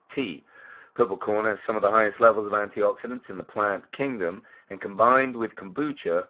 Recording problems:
phone-call audio; poor line

